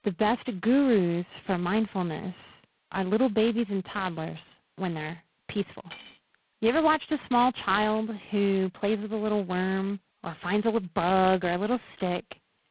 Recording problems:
phone-call audio; poor line; nothing above 4 kHz
clattering dishes; faint; at 6 s; peak 15 dB below the speech

